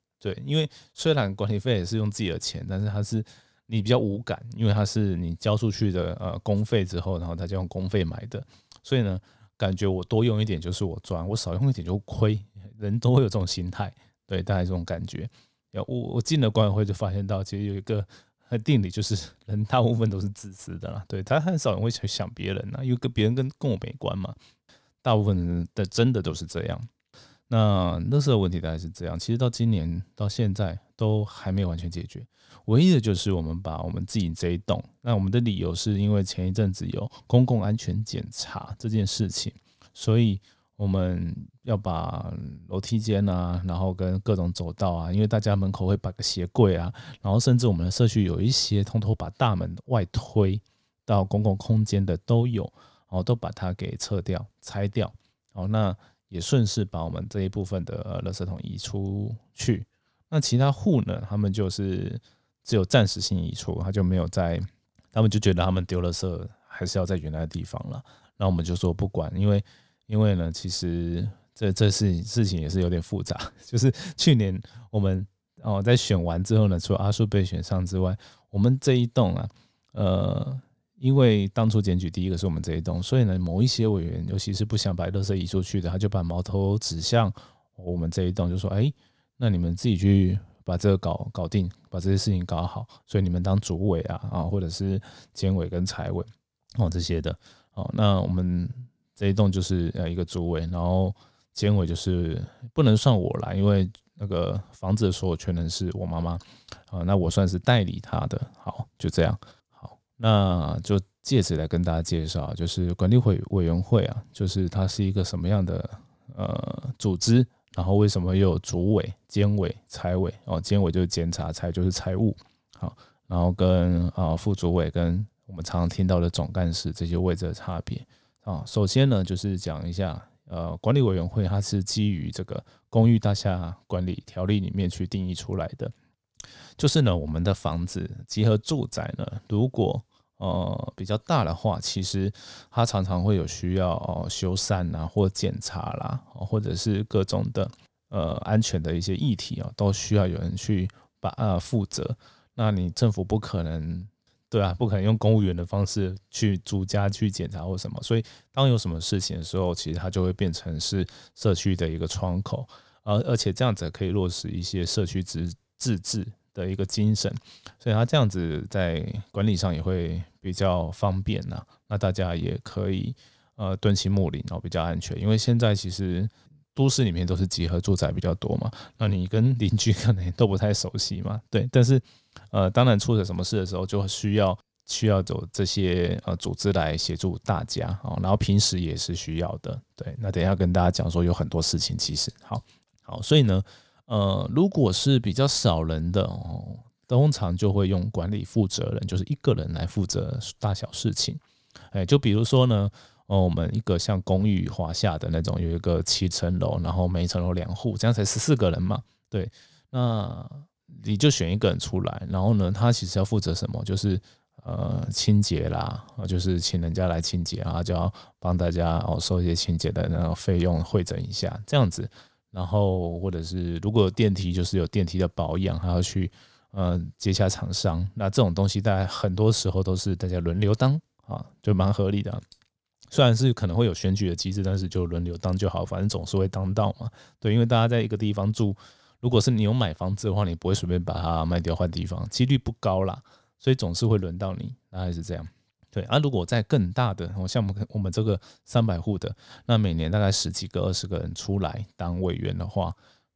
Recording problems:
high frequencies cut off; noticeable; nothing above 8 kHz

